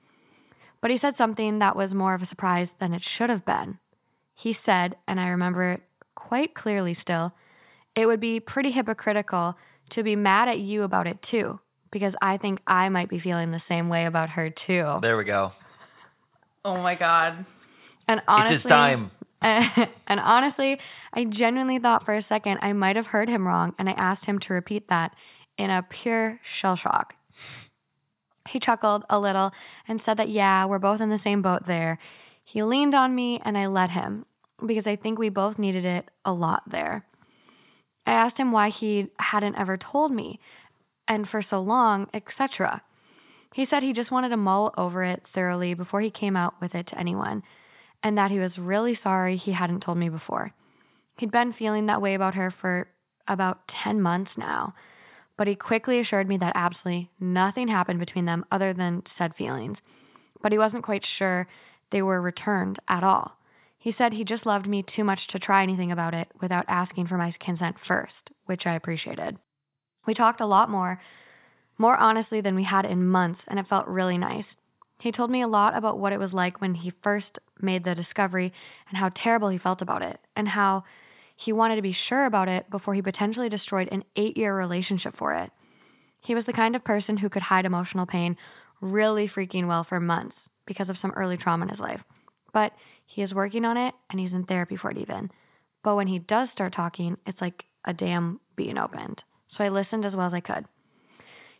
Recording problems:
high frequencies cut off; severe; nothing above 4 kHz

